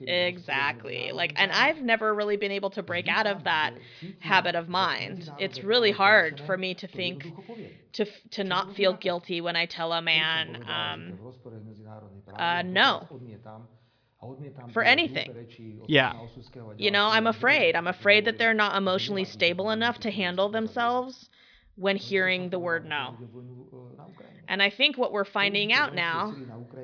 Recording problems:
high frequencies cut off; noticeable; nothing above 5.5 kHz
voice in the background; noticeable; throughout; 20 dB below the speech

